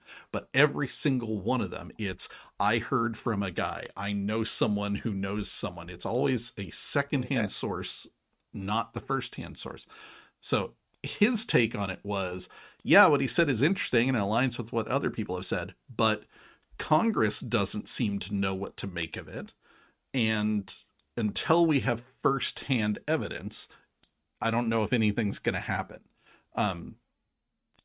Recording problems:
high frequencies cut off; severe; nothing above 4 kHz

